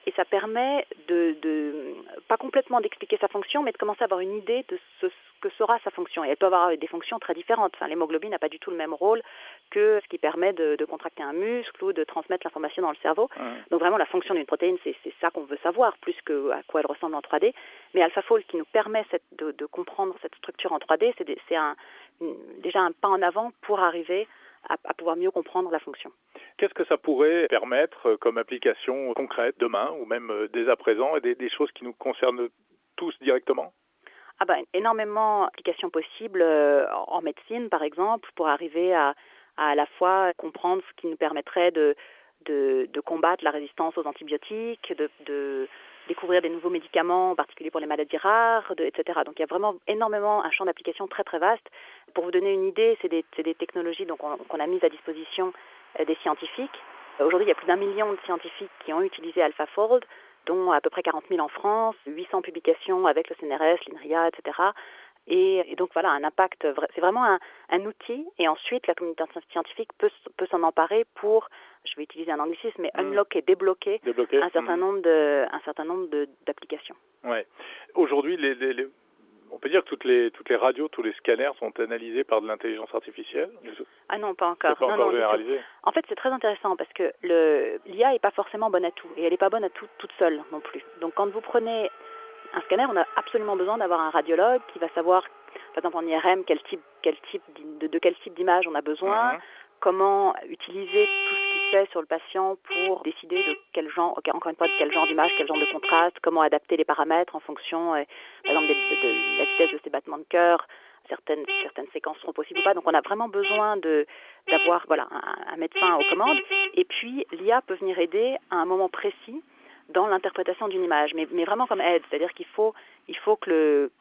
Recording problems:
phone-call audio; nothing above 3.5 kHz
traffic noise; loud; throughout; 2 dB below the speech

